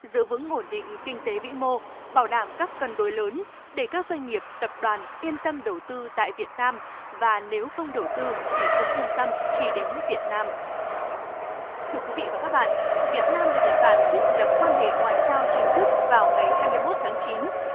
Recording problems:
phone-call audio; nothing above 3 kHz
traffic noise; very loud; throughout; 5 dB above the speech

